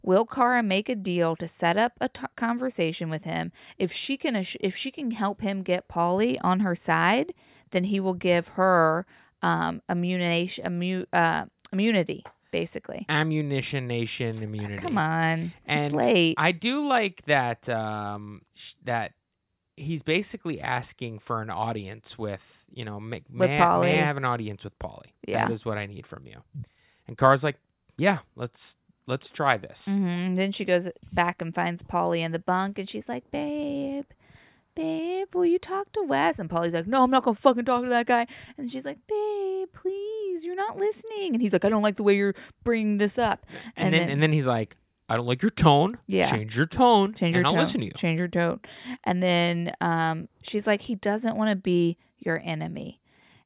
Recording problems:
high frequencies cut off; severe; nothing above 4 kHz

